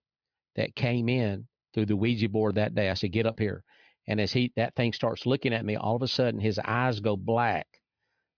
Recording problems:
high frequencies cut off; noticeable; nothing above 5.5 kHz

